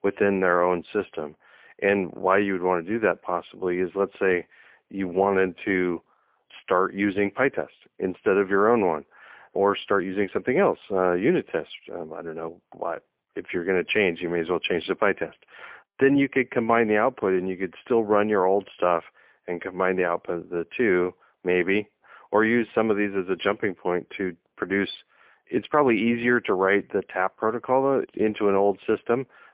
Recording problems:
phone-call audio; poor line; nothing above 3.5 kHz

